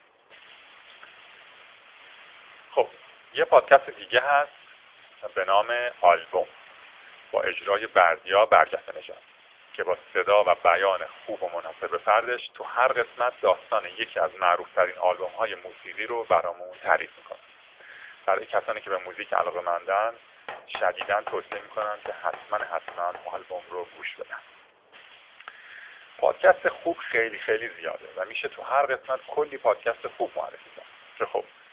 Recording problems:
thin; very; fading below 600 Hz
phone-call audio; nothing above 3.5 kHz
hiss; faint; throughout; 25 dB below the speech
door banging; faint; from 20 to 23 s; peak 15 dB below the speech

